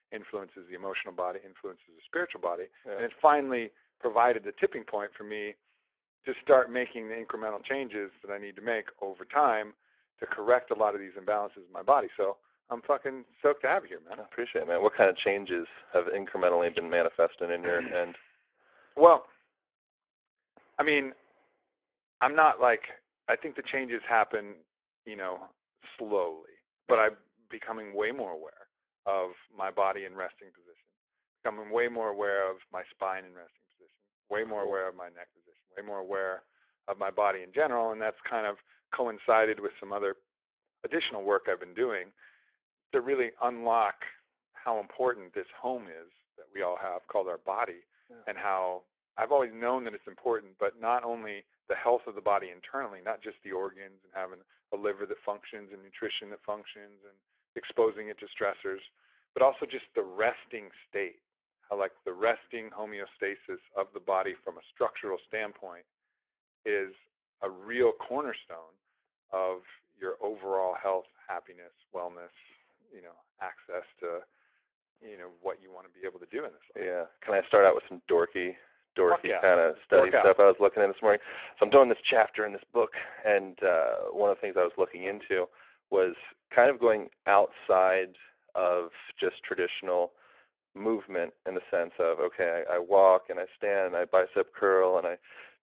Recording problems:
phone-call audio

